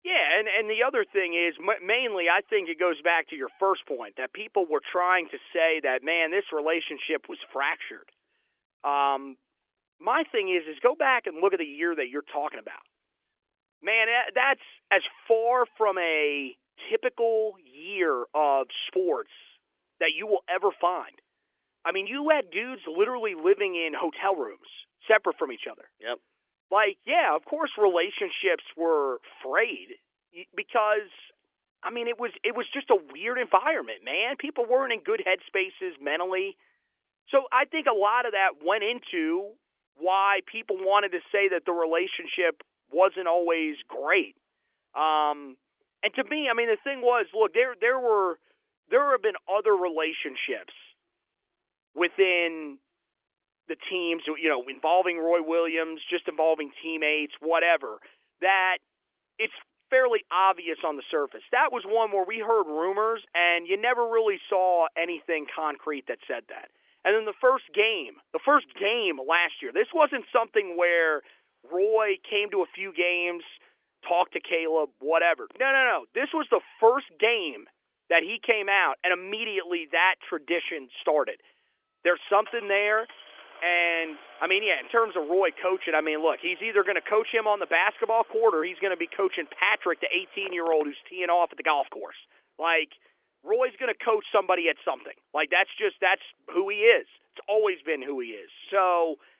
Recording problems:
phone-call audio; nothing above 3.5 kHz
traffic noise; faint; throughout; 25 dB below the speech

